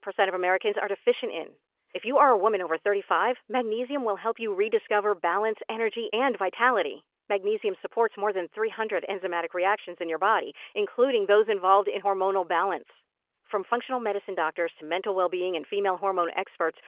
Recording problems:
phone-call audio

